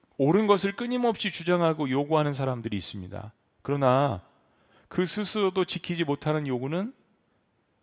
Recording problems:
high frequencies cut off; severe; nothing above 4 kHz

